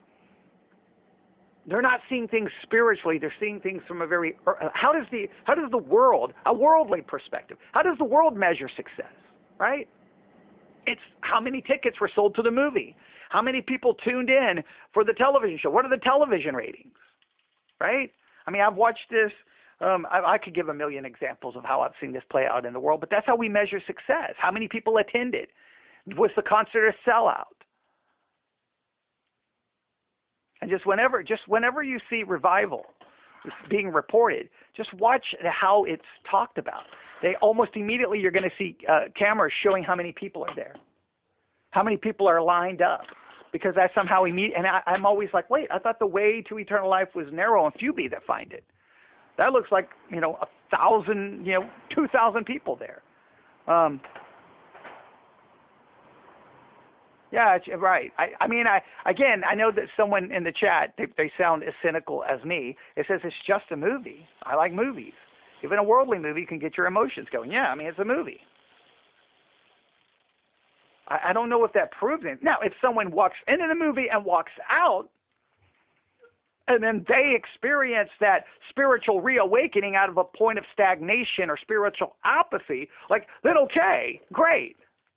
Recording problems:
phone-call audio
traffic noise; faint; throughout; 25 dB below the speech

